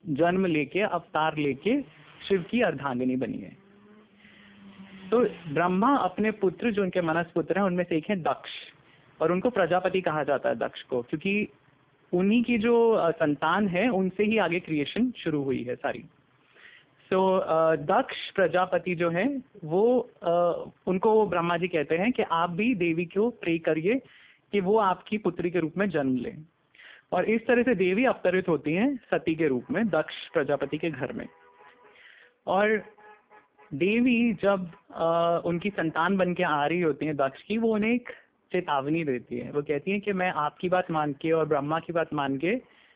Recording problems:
phone-call audio; poor line
traffic noise; faint; throughout; 30 dB below the speech

